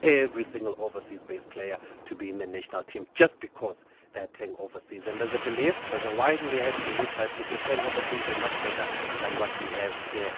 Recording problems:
phone-call audio; poor line
wind in the background; loud; throughout; 2 dB below the speech

